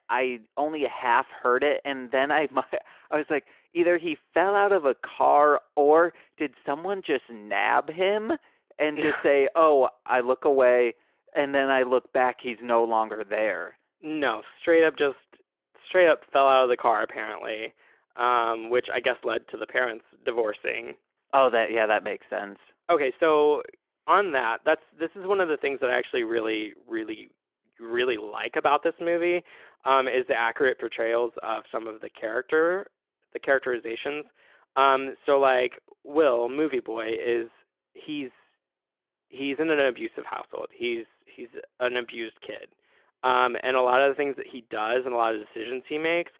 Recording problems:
phone-call audio

